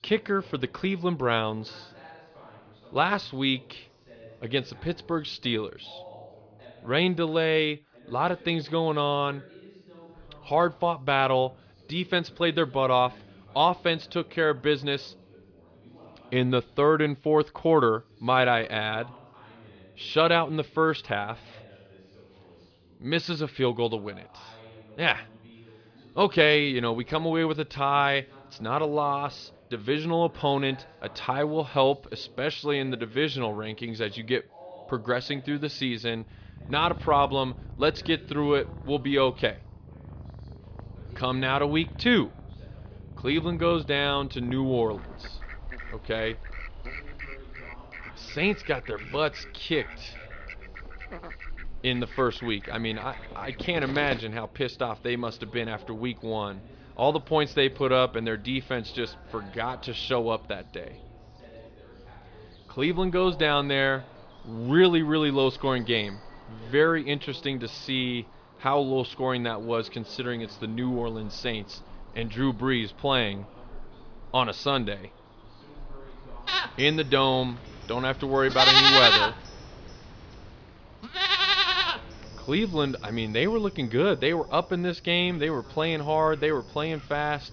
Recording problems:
high frequencies cut off; noticeable; nothing above 5.5 kHz
animal sounds; very loud; from 36 s on; 2 dB above the speech
background chatter; faint; throughout; 2 voices, 25 dB below the speech

